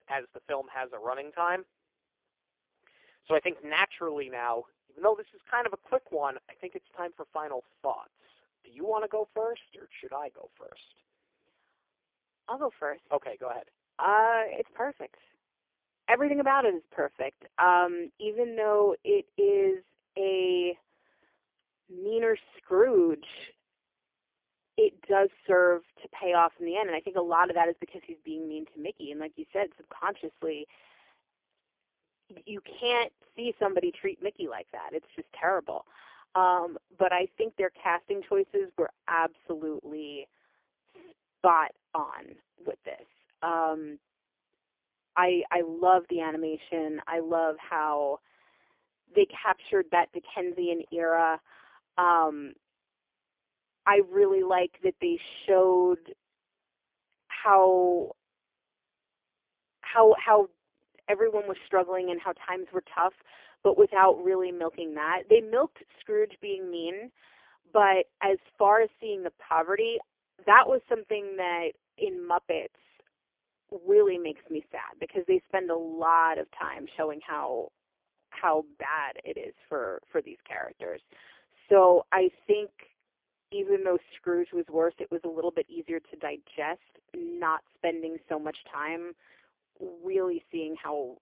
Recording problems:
phone-call audio; poor line; nothing above 3.5 kHz

